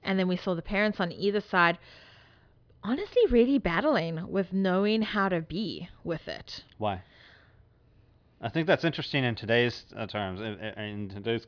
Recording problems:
high frequencies cut off; noticeable; nothing above 5.5 kHz

